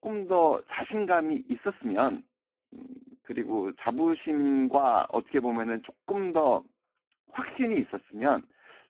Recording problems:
phone-call audio; poor line

